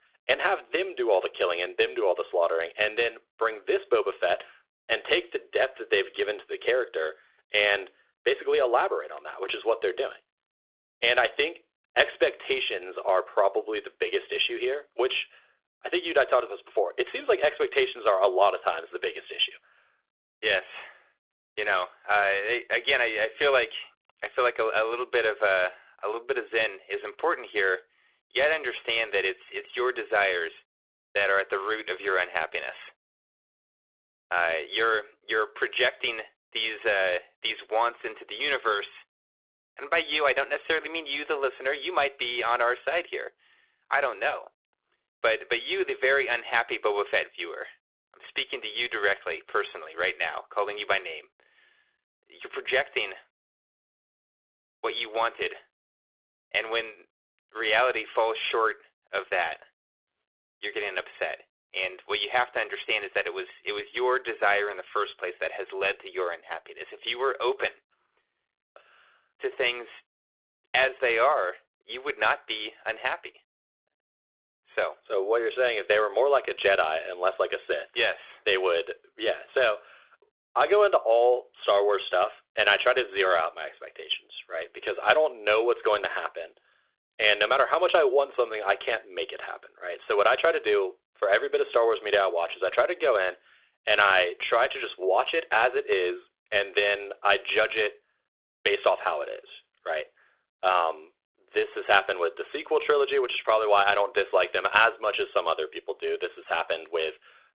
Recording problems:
phone-call audio; nothing above 3.5 kHz

